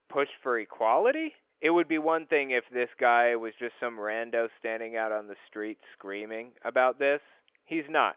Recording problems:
phone-call audio; nothing above 3.5 kHz

